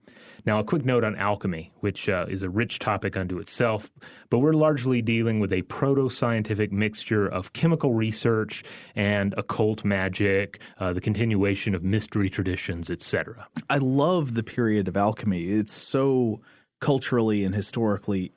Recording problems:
high frequencies cut off; severe; nothing above 4 kHz

